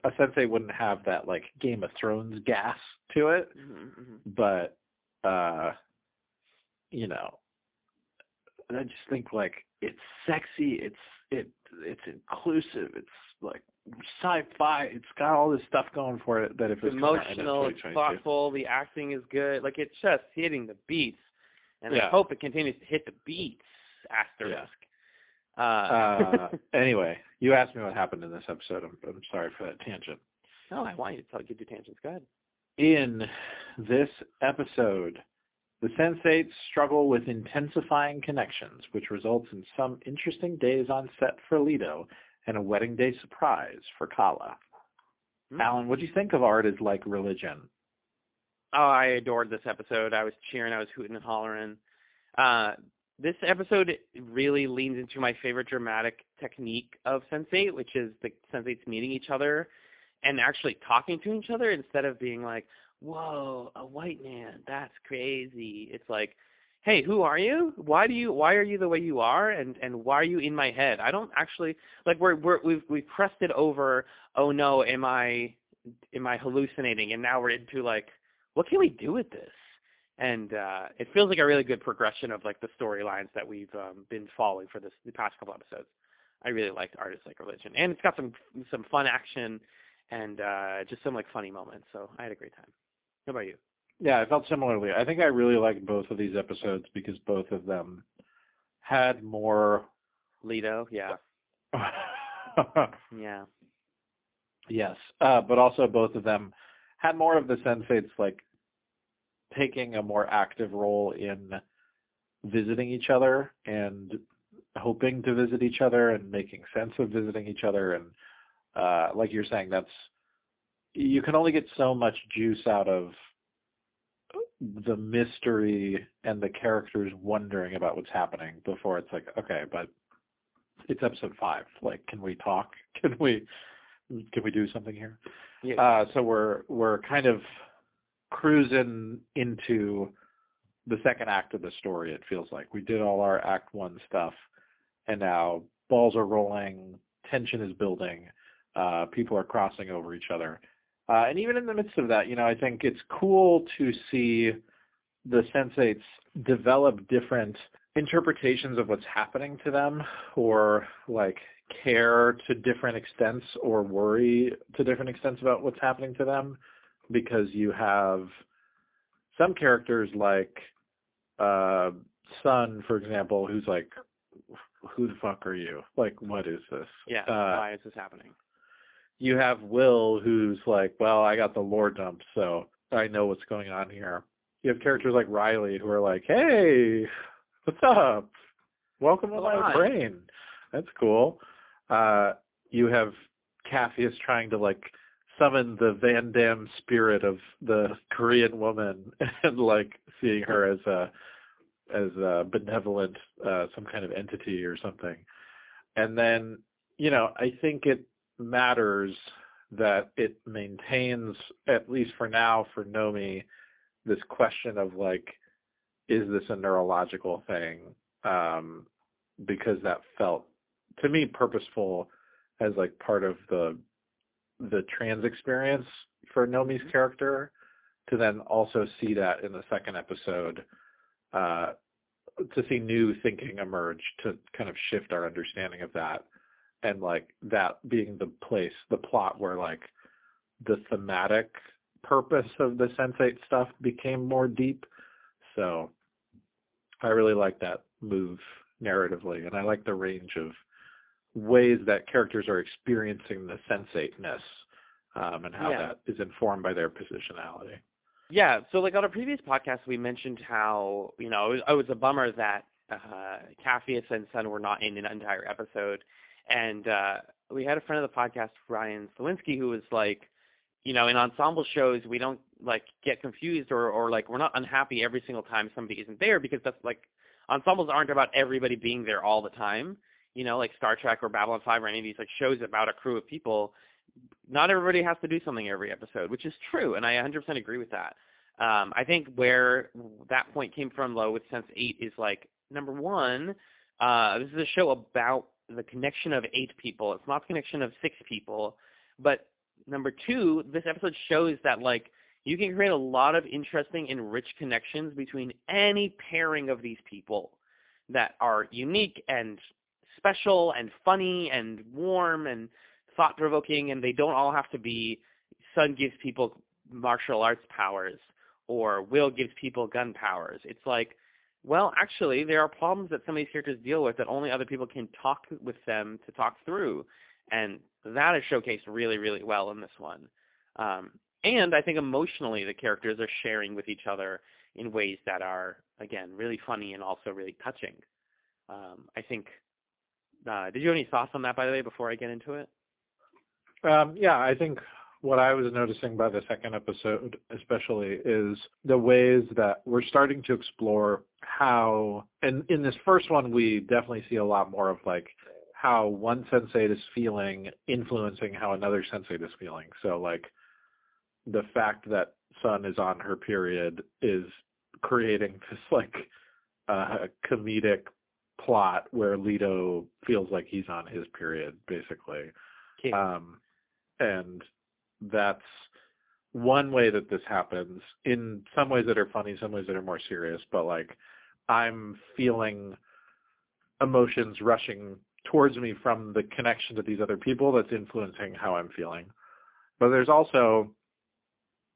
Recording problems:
phone-call audio; poor line

